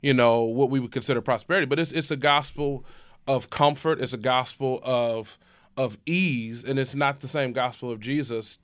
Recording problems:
high frequencies cut off; severe; nothing above 4 kHz

